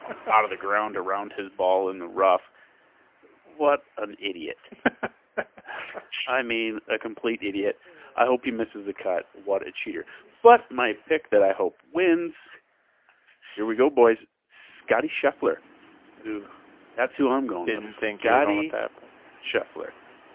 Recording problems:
phone-call audio; poor line; nothing above 3 kHz
traffic noise; faint; throughout; 30 dB below the speech

